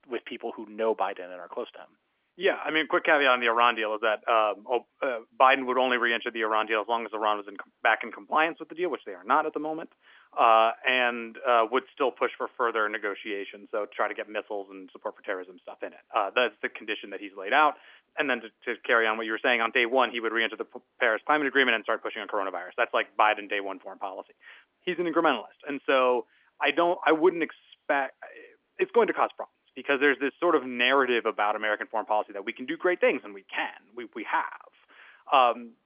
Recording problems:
phone-call audio; nothing above 3.5 kHz

